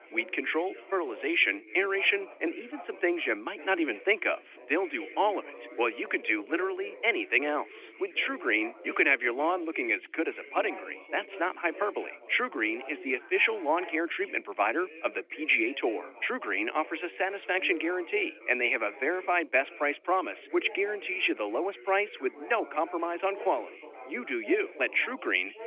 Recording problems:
thin; very; fading below 300 Hz
phone-call audio
background chatter; noticeable; throughout; 4 voices, 15 dB below the speech

